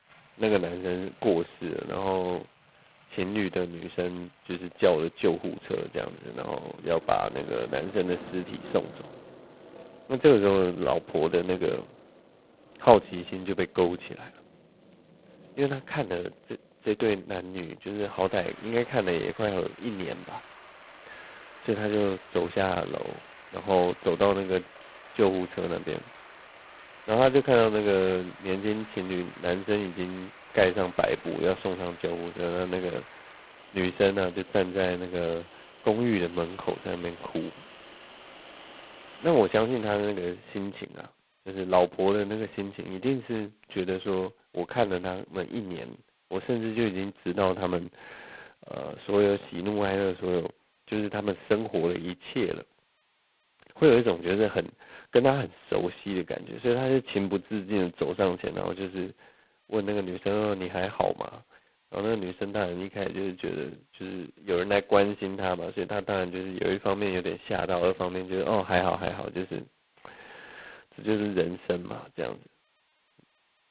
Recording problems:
phone-call audio; poor line; nothing above 4 kHz
rain or running water; faint; until 40 s; 20 dB below the speech

